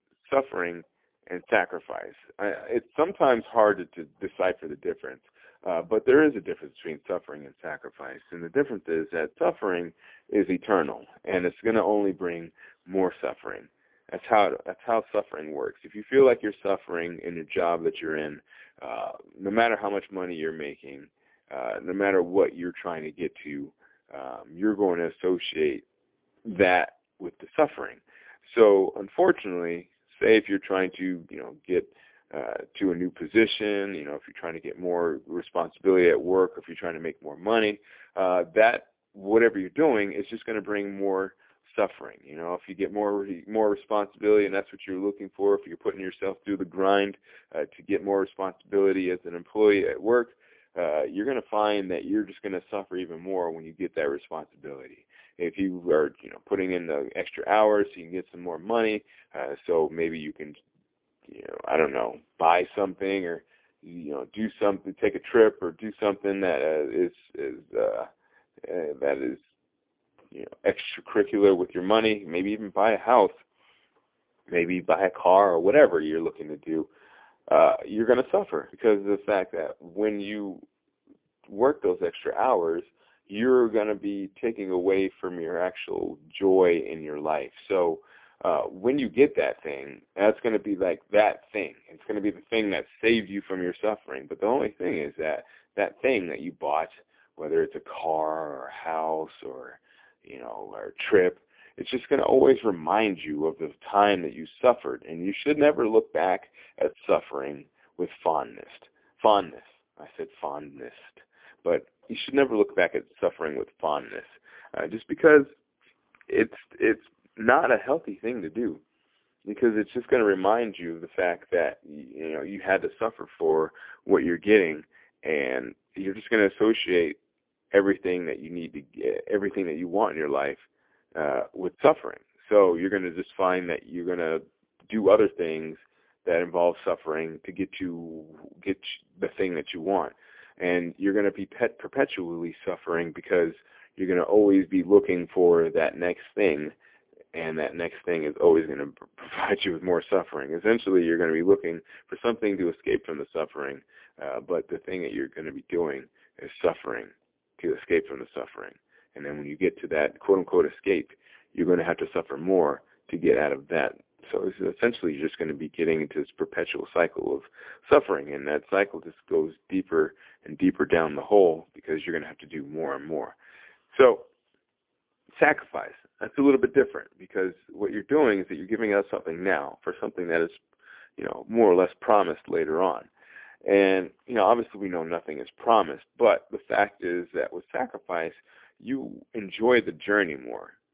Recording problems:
phone-call audio; poor line; nothing above 3.5 kHz

